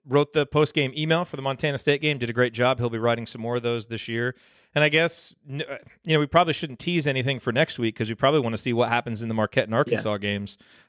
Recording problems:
high frequencies cut off; severe; nothing above 4 kHz

